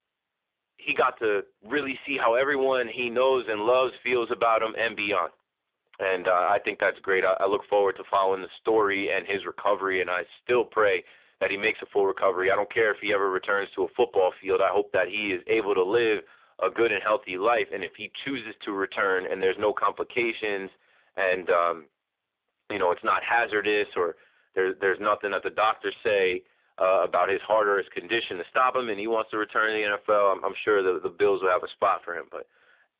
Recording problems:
phone-call audio; poor line; nothing above 3.5 kHz

